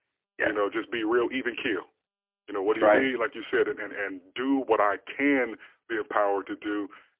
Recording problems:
phone-call audio; poor line; nothing above 3 kHz

